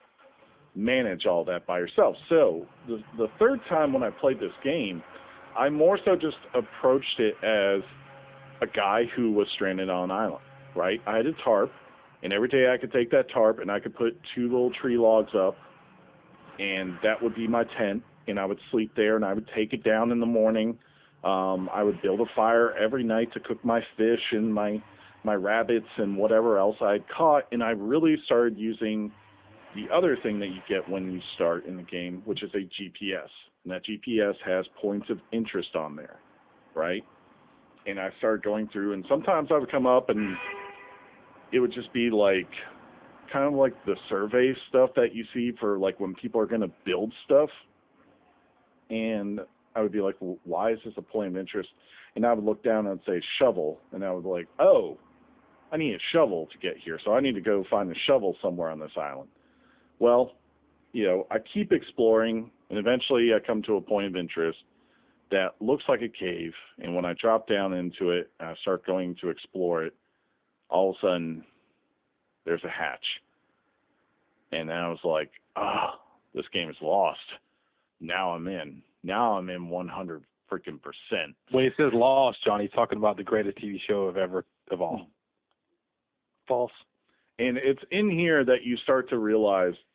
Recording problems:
phone-call audio; nothing above 3.5 kHz
traffic noise; faint; throughout; 25 dB below the speech

